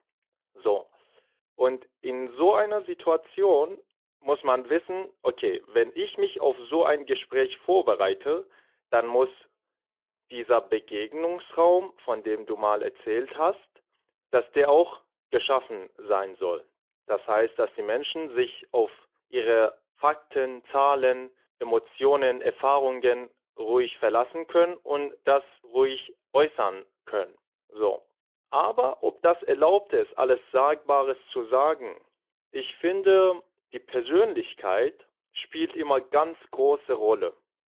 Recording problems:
phone-call audio

